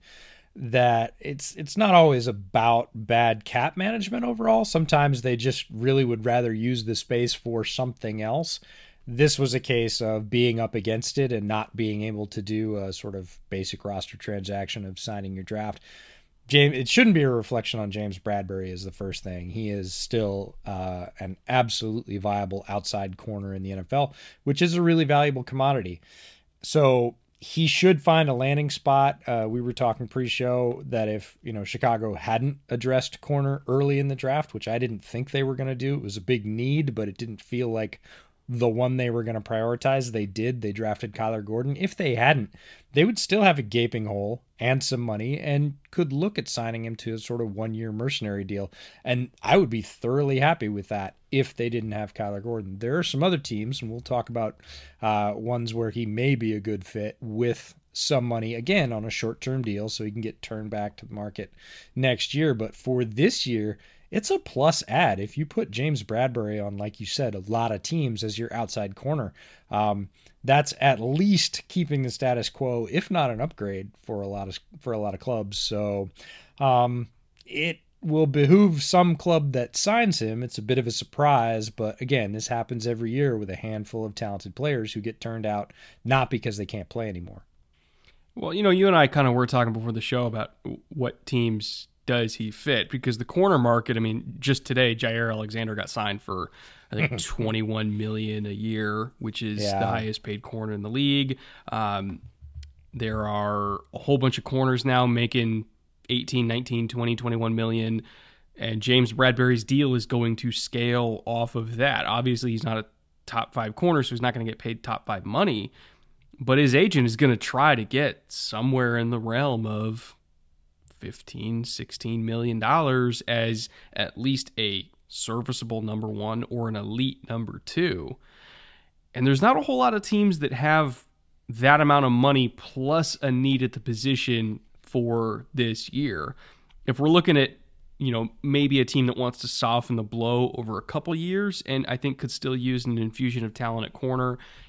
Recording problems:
high frequencies cut off; noticeable; nothing above 8 kHz

